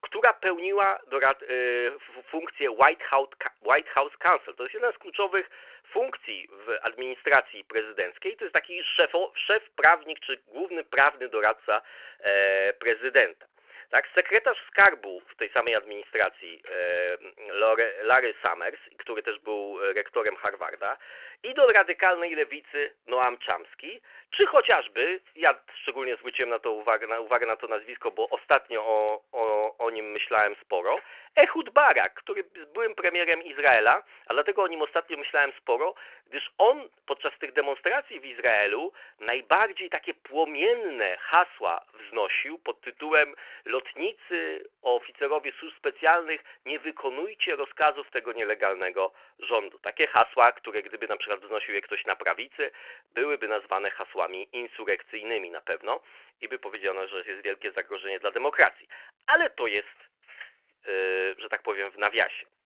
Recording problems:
phone-call audio

